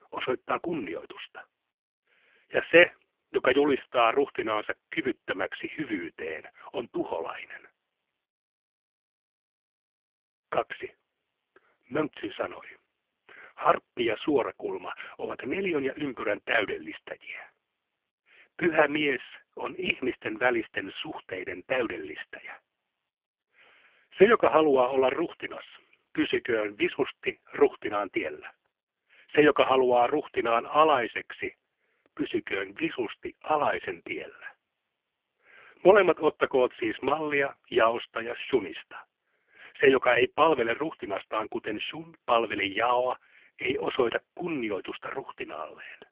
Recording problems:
phone-call audio; poor line; nothing above 3 kHz

